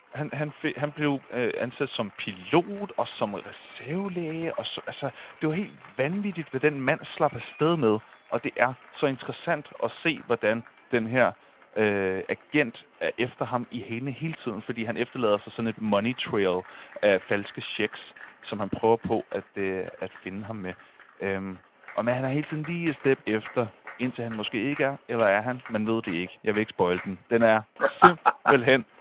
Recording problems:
phone-call audio
crowd noise; faint; throughout; 20 dB below the speech

